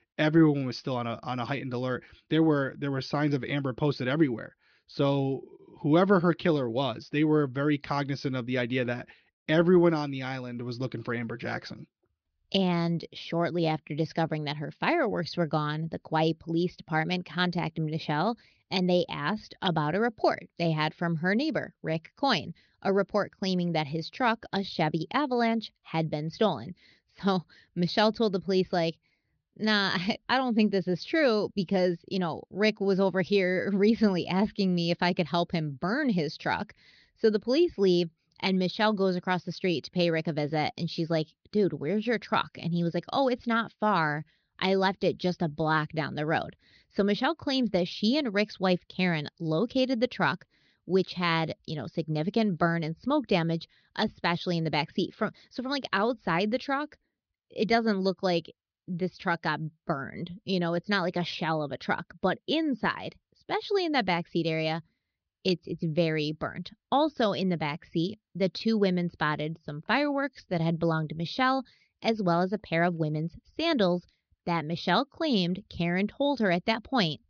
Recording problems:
high frequencies cut off; noticeable; nothing above 5.5 kHz

